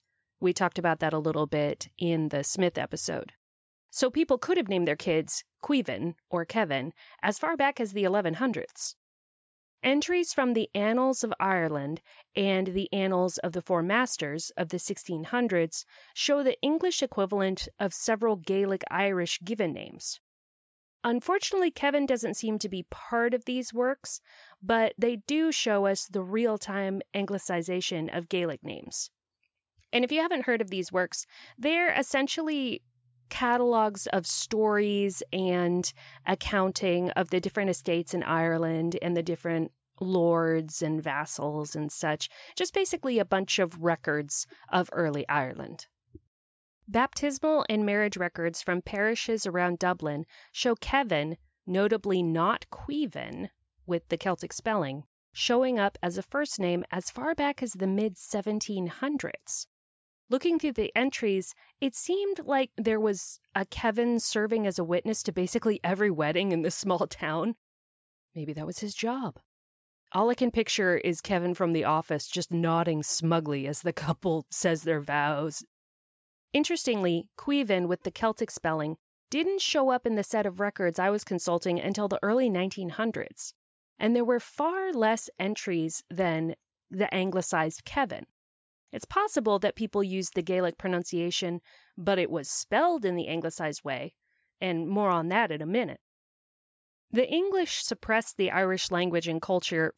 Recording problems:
high frequencies cut off; noticeable; nothing above 8 kHz

